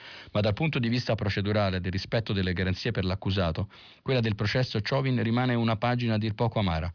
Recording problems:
high frequencies cut off; noticeable; nothing above 5.5 kHz

